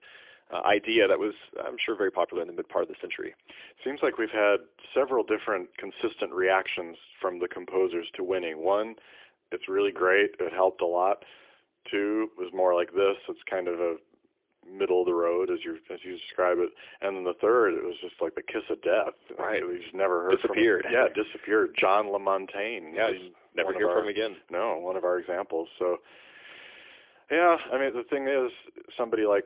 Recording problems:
phone-call audio; poor line; nothing above 3.5 kHz

